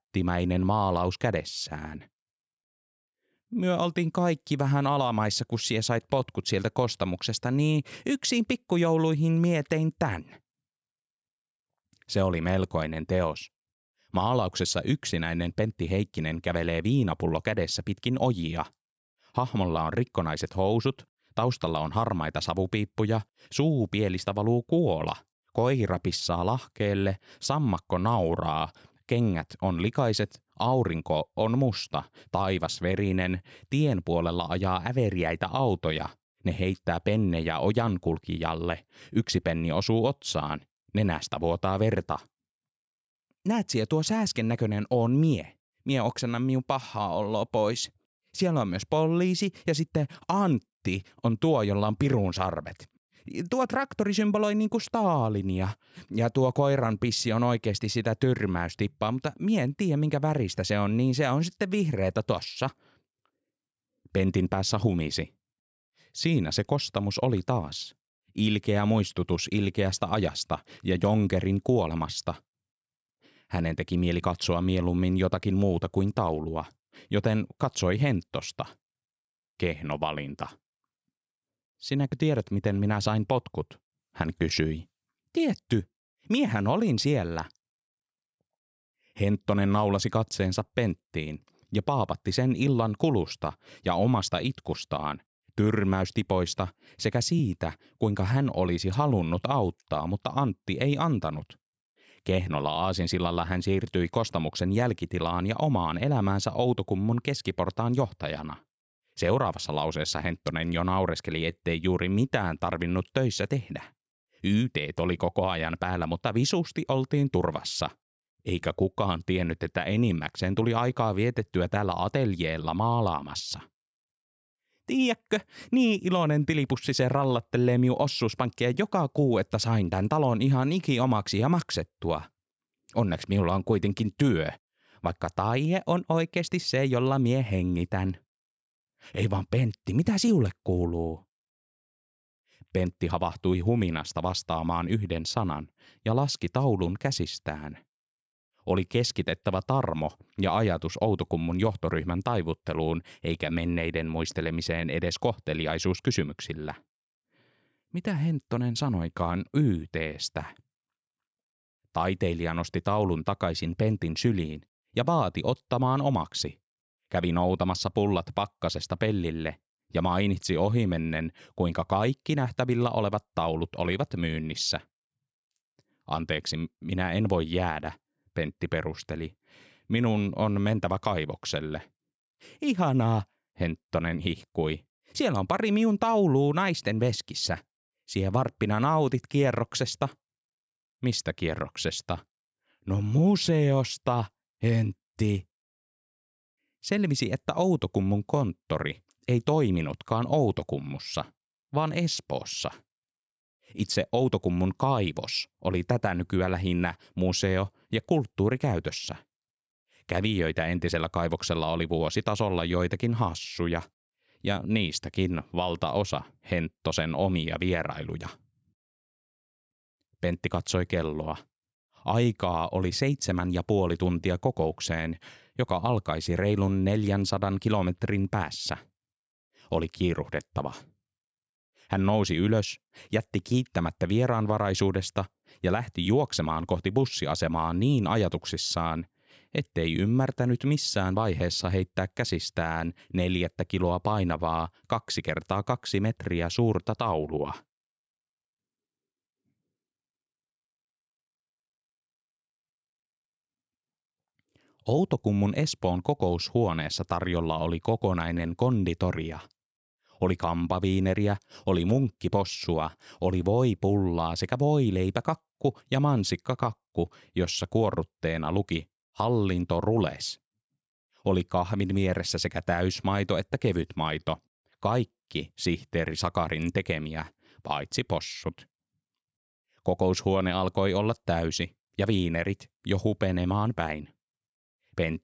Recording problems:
high frequencies cut off; noticeable; nothing above 8 kHz

